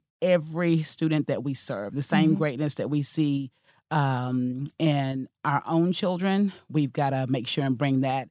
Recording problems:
high frequencies cut off; severe; nothing above 4 kHz

